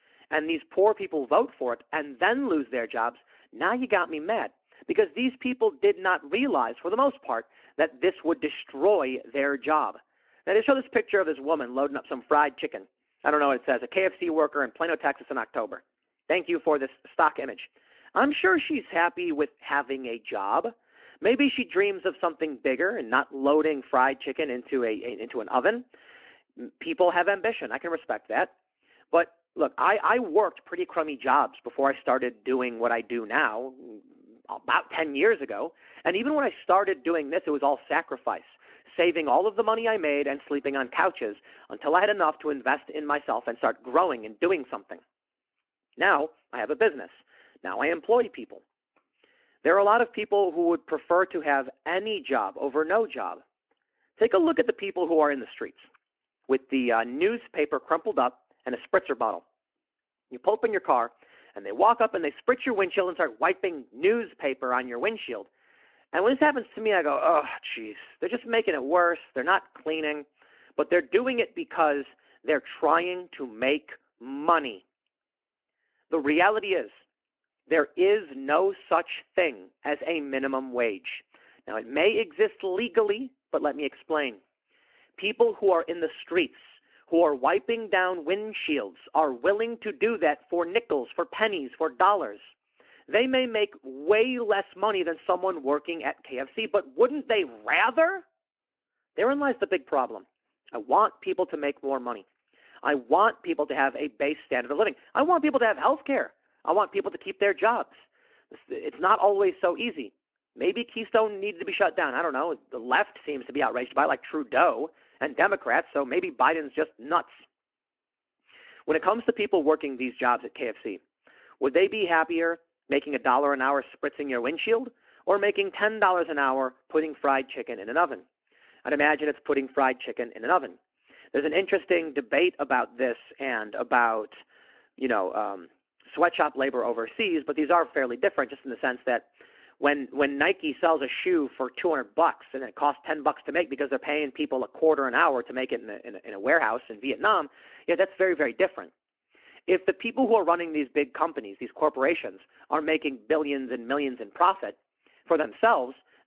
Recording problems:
phone-call audio

